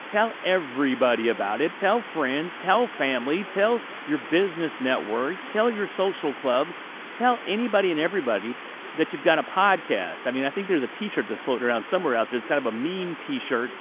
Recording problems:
phone-call audio; nothing above 3.5 kHz
hiss; noticeable; throughout; 10 dB below the speech
voice in the background; faint; throughout; 25 dB below the speech

